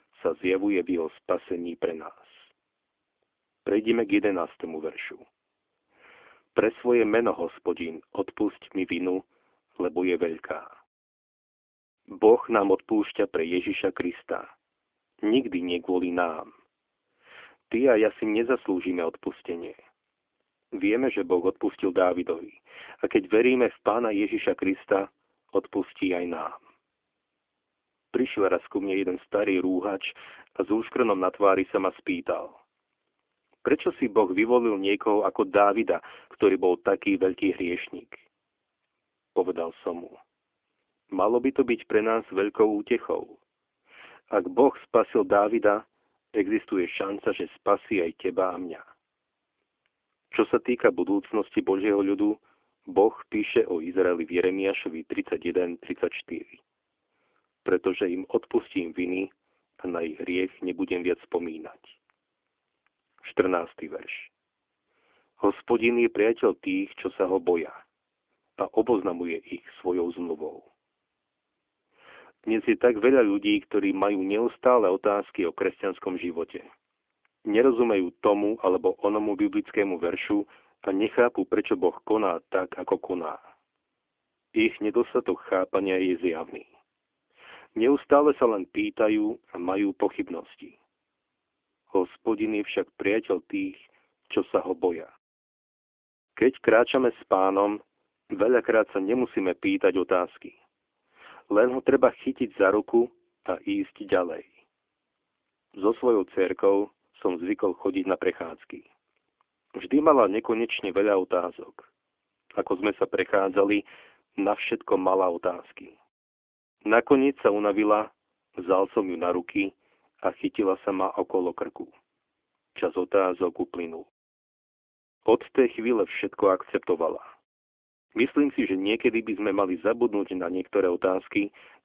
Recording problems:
phone-call audio; nothing above 3.5 kHz

